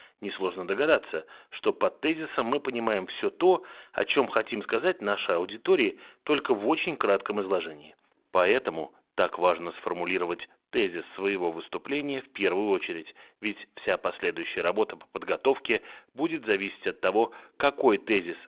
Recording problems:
phone-call audio

